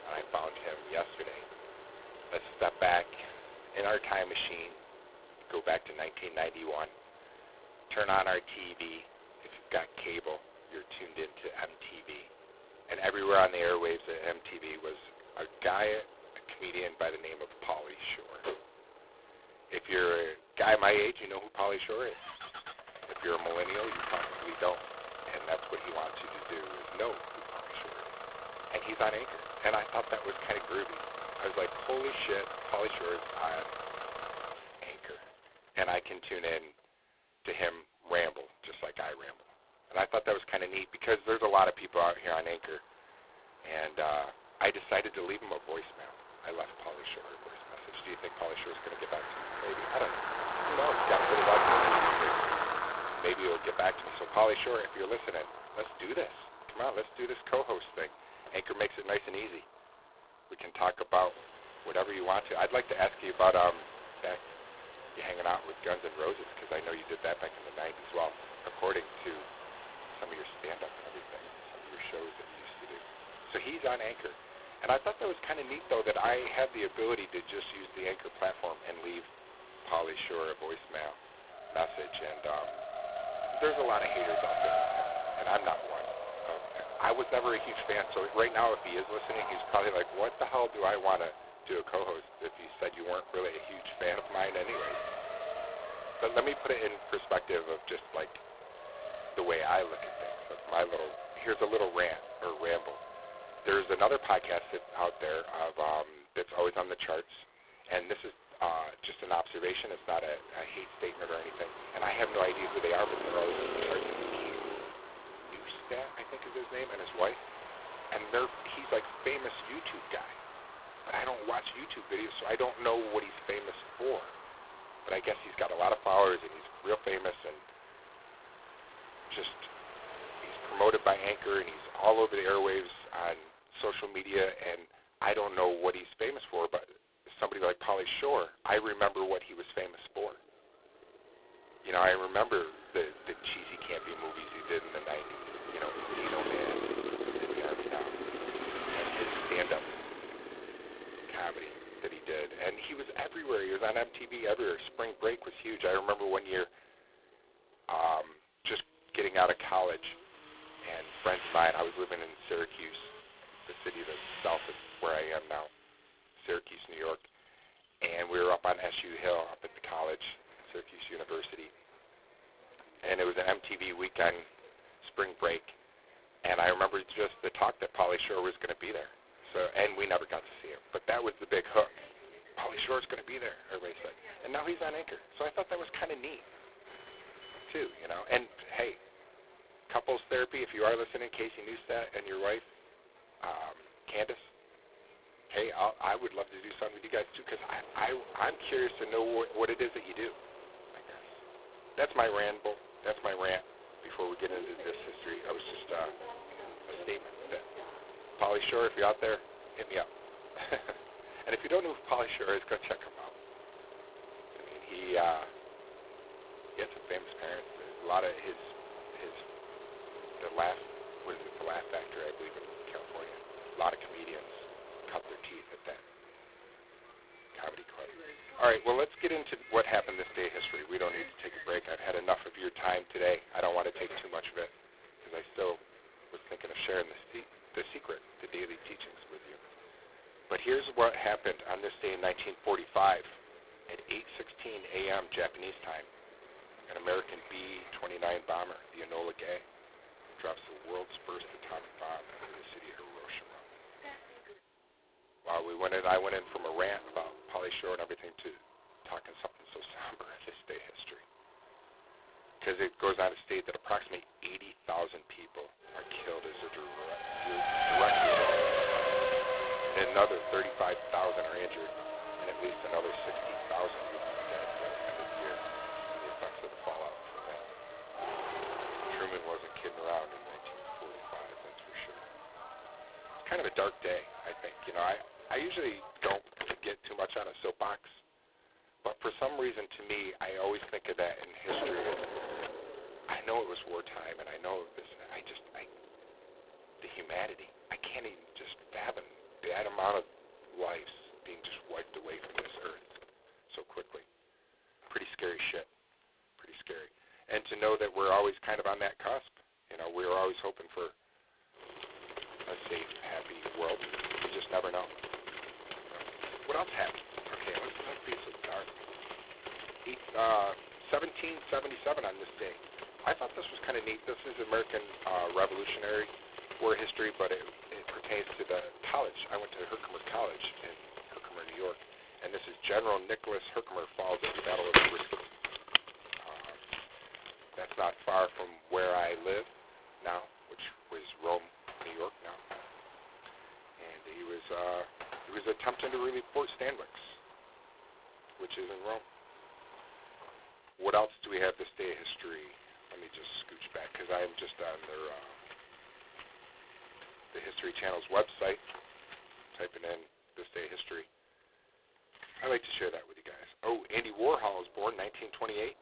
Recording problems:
phone-call audio; poor line; nothing above 4 kHz
traffic noise; loud; throughout; 6 dB below the speech

